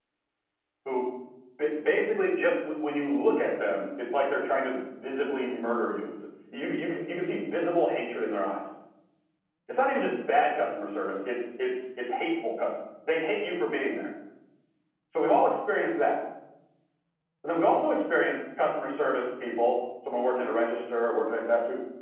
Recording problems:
off-mic speech; far
room echo; noticeable; dies away in 1.2 s
phone-call audio

